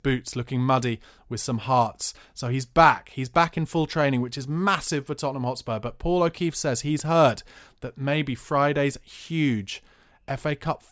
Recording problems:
high frequencies cut off; noticeable; nothing above 8 kHz

